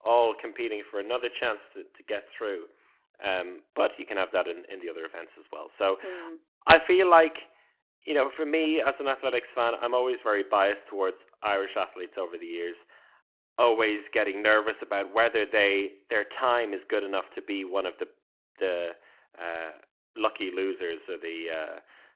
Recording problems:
phone-call audio; nothing above 4 kHz

